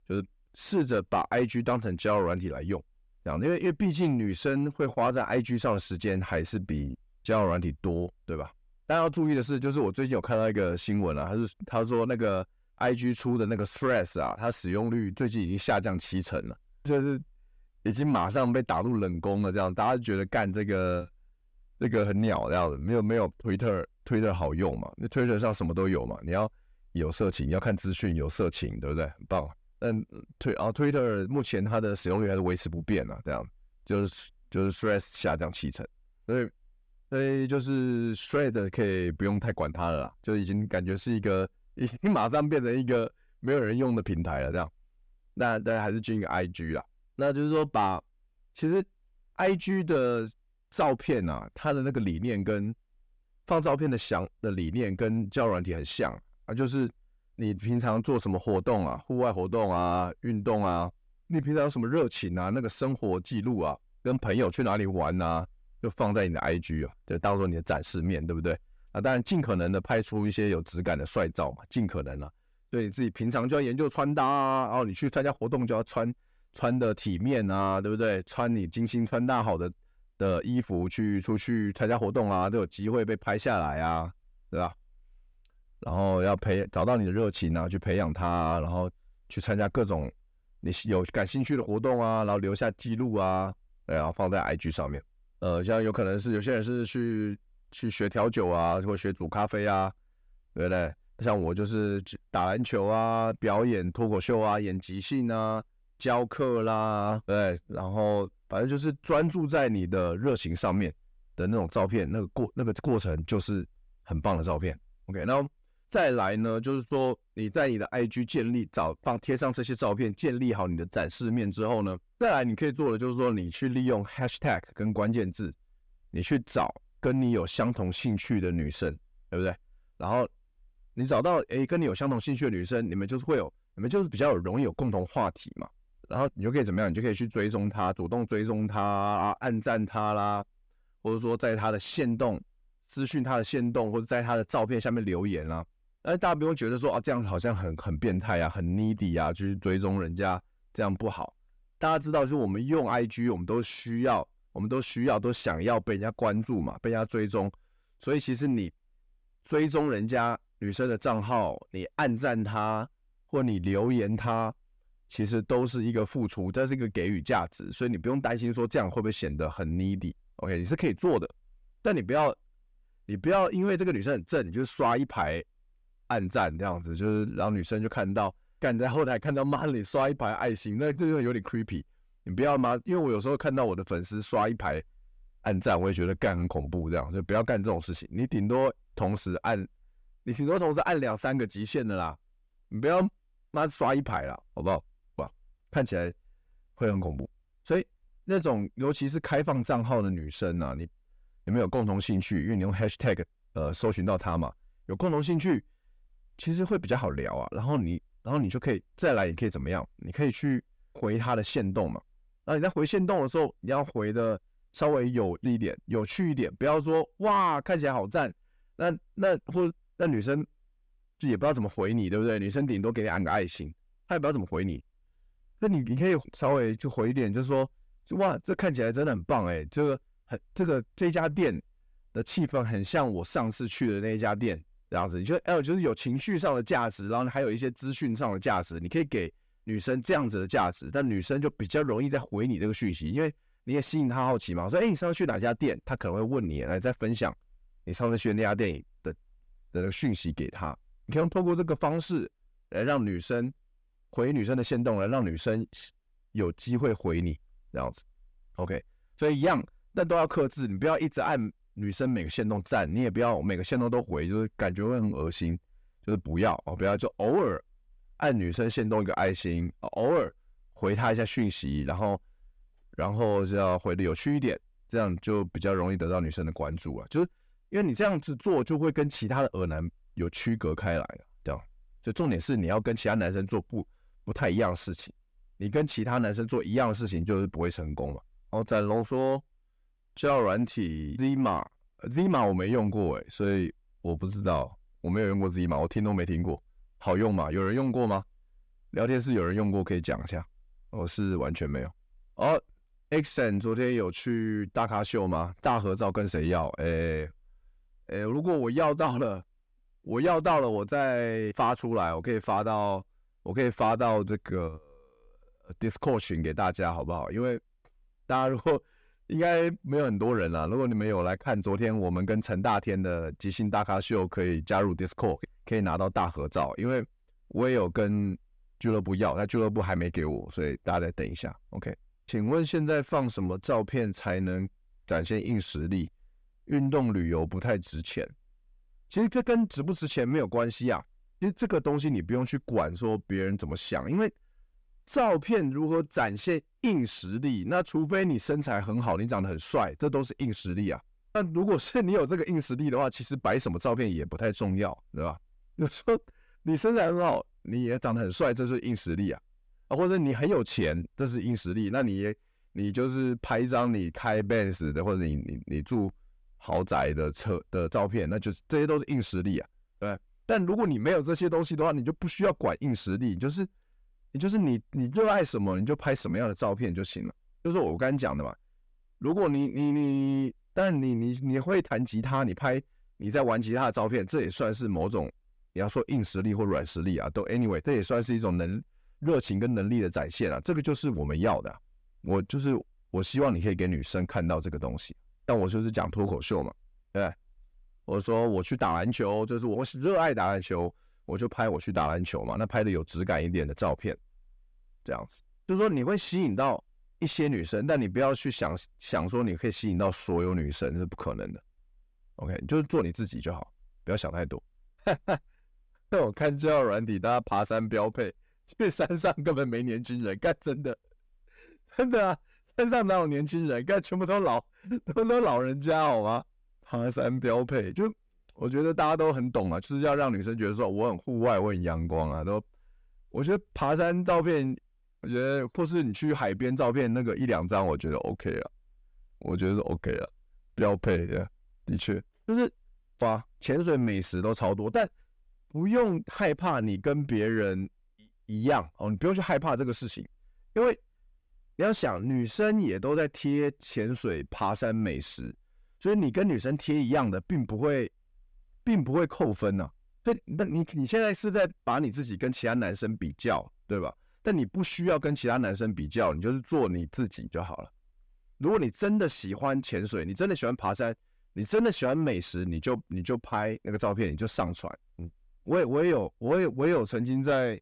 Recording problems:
high frequencies cut off; severe; nothing above 4 kHz
distortion; slight; 10 dB below the speech

